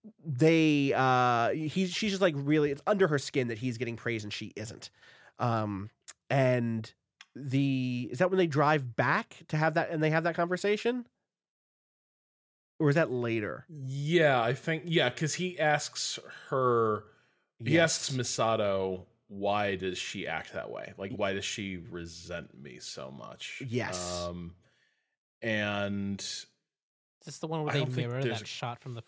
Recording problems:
high frequencies cut off; noticeable; nothing above 8 kHz

